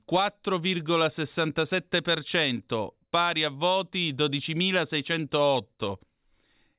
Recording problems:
high frequencies cut off; severe; nothing above 4 kHz

